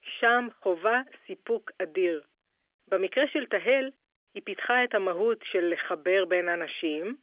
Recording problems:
phone-call audio; nothing above 3.5 kHz

